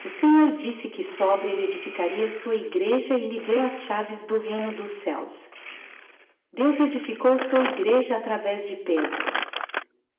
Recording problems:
room echo; slight; dies away in 0.7 s
phone-call audio
distortion; slight; 5% of the sound clipped
off-mic speech; somewhat distant
household noises; loud; throughout; 9 dB below the speech

